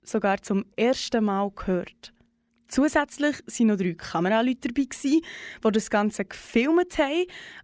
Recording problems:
high frequencies cut off; noticeable; nothing above 8 kHz

